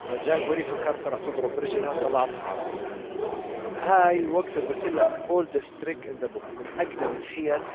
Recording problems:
phone-call audio; poor line
traffic noise; loud; throughout; 5 dB below the speech

